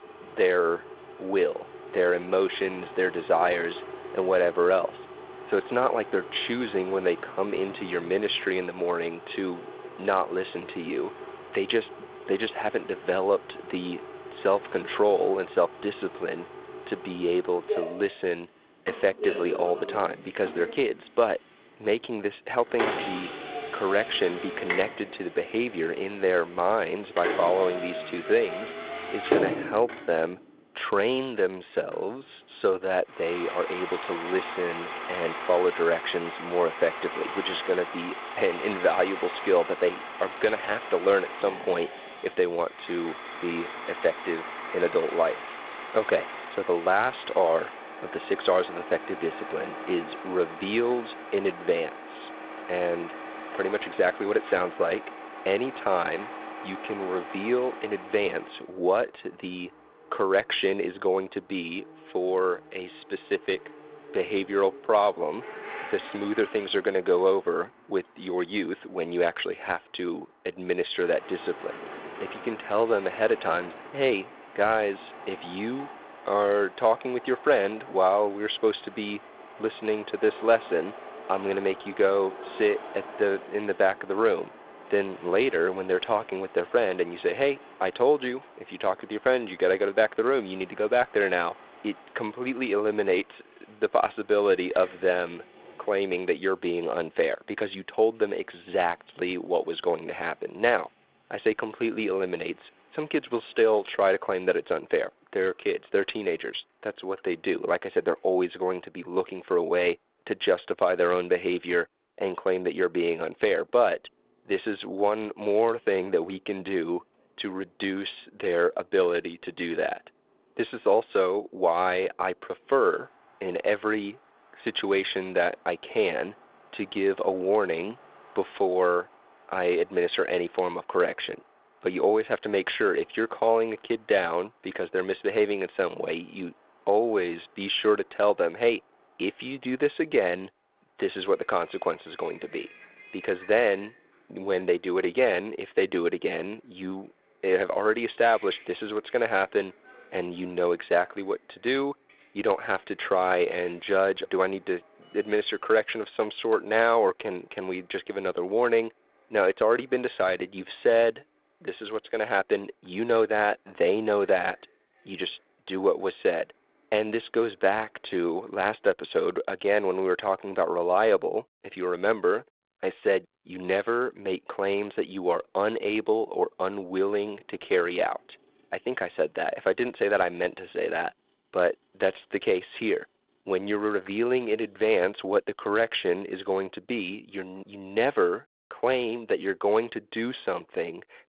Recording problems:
phone-call audio; nothing above 3.5 kHz
traffic noise; noticeable; throughout; 10 dB below the speech

